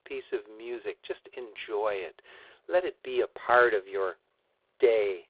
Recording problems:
phone-call audio; poor line; nothing above 4 kHz

